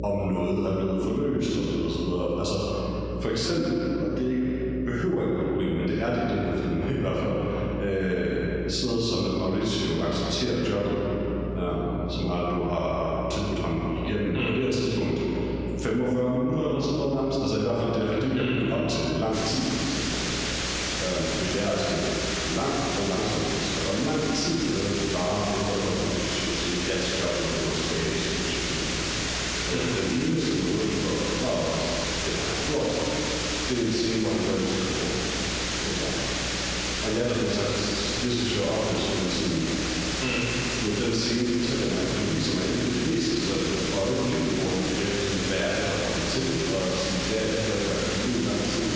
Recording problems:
room echo; strong; dies away in 2.2 s
off-mic speech; far
high frequencies cut off; noticeable; nothing above 8 kHz
squashed, flat; somewhat
hiss; loud; from 19 s on; 2 dB below the speech
electrical hum; noticeable; throughout; 60 Hz, 15 dB below the speech

